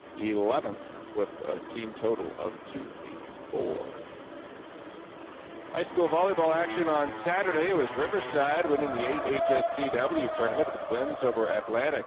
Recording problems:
phone-call audio; poor line
traffic noise; loud; throughout; 7 dB below the speech

